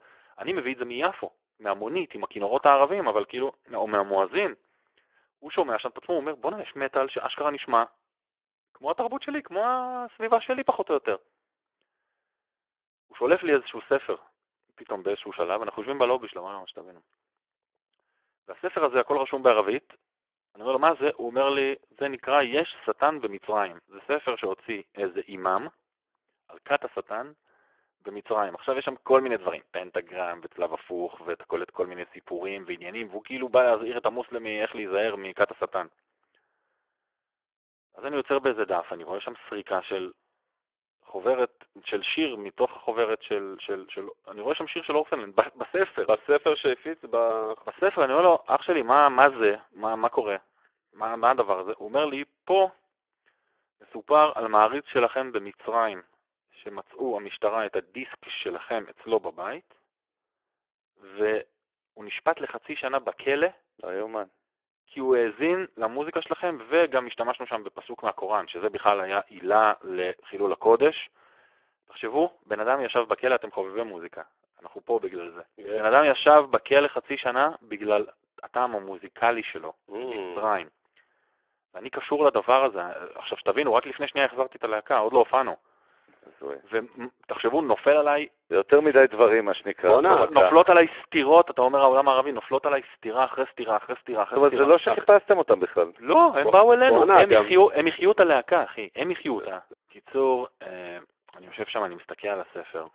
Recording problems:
phone-call audio

